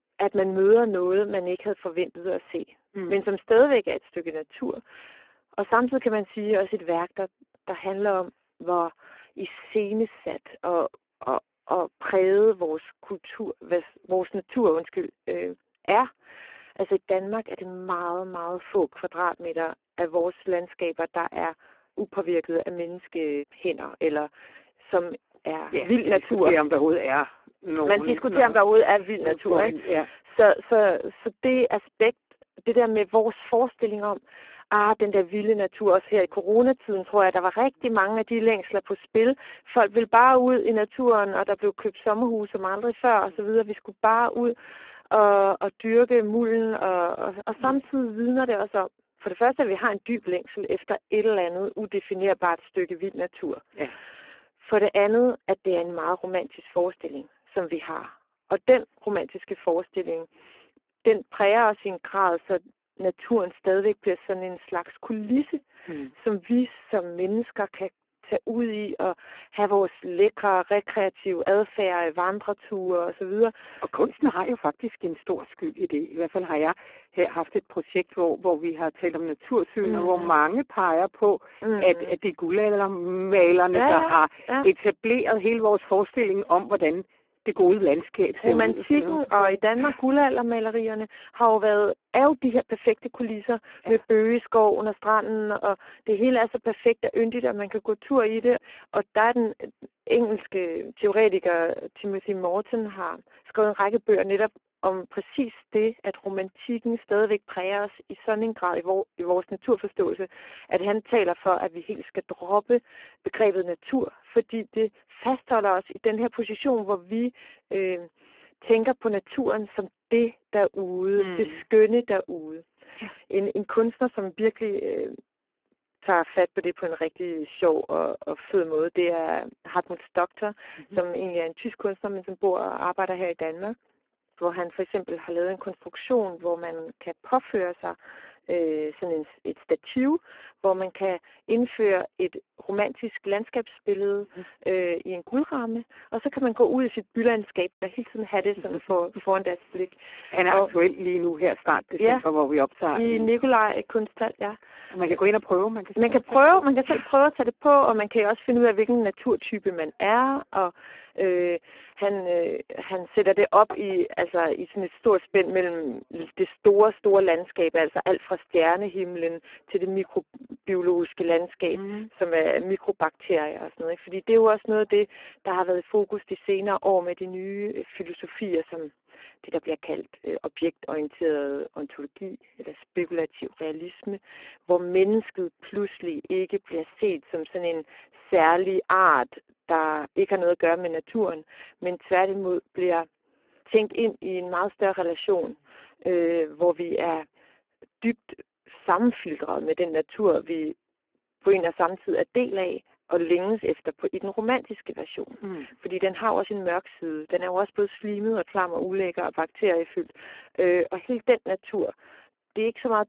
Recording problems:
phone-call audio; poor line

